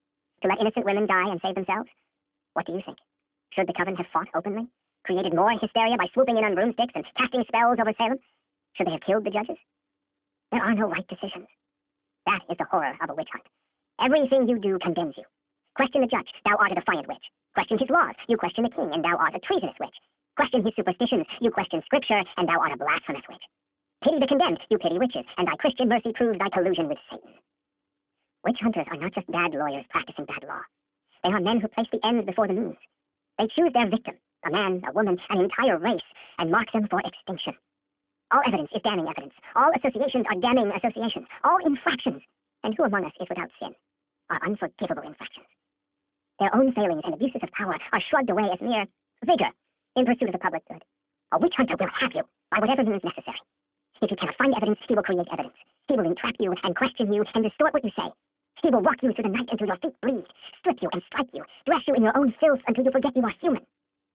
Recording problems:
wrong speed and pitch; too fast and too high; 1.6 times normal speed
phone-call audio; nothing above 3.5 kHz

